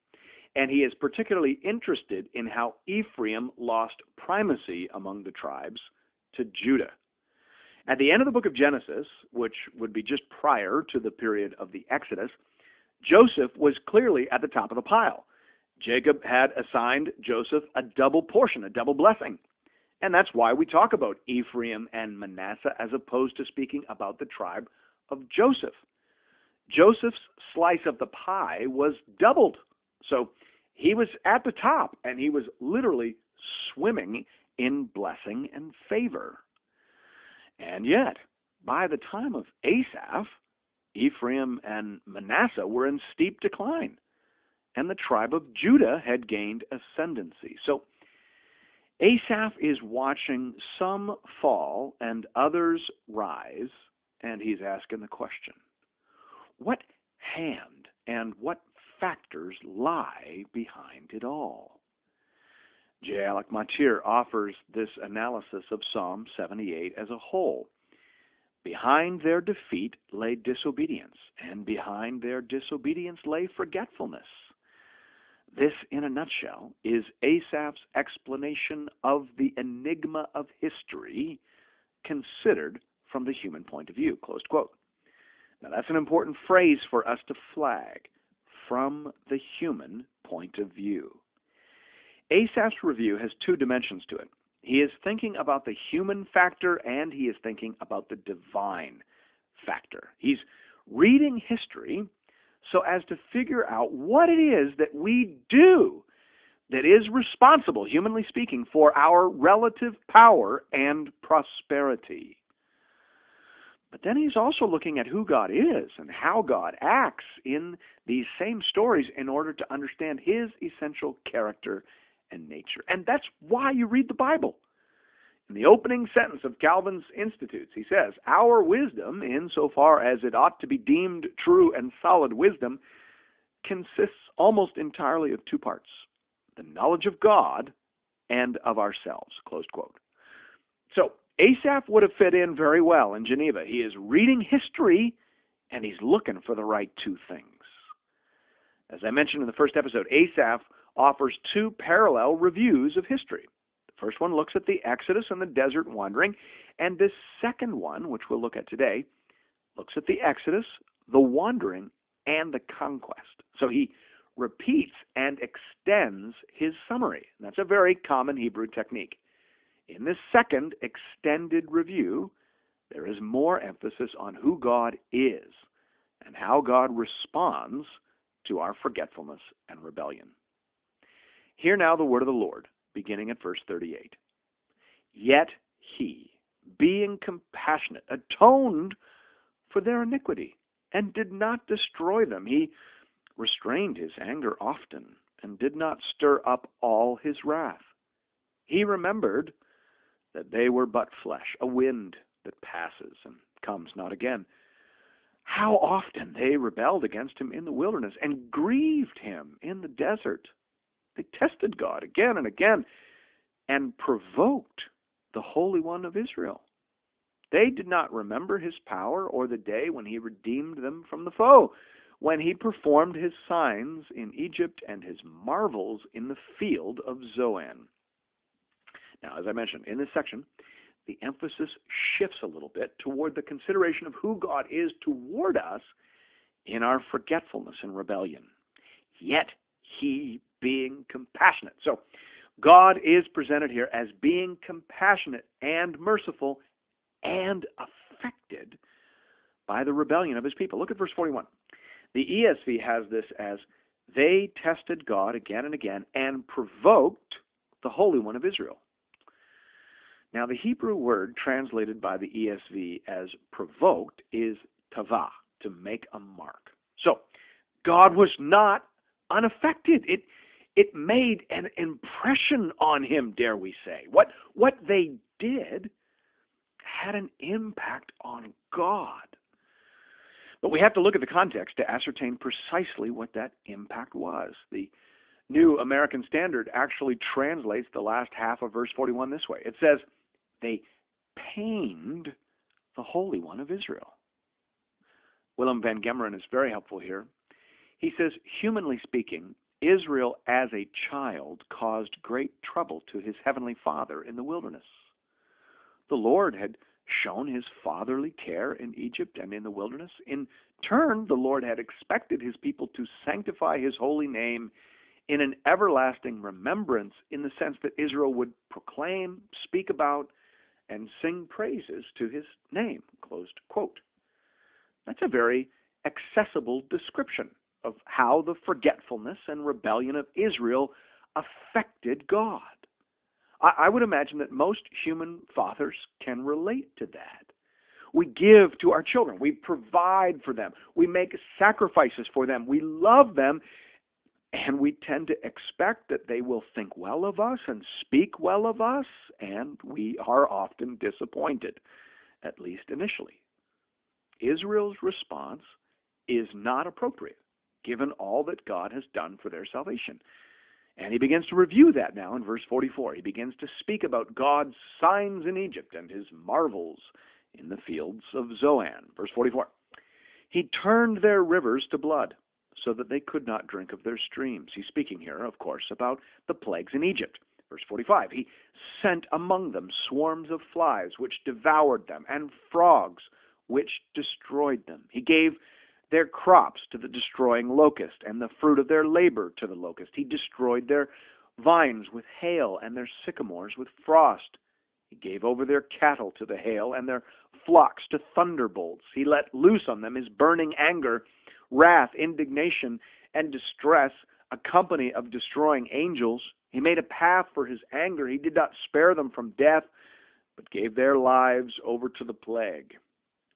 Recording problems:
phone-call audio; nothing above 3.5 kHz

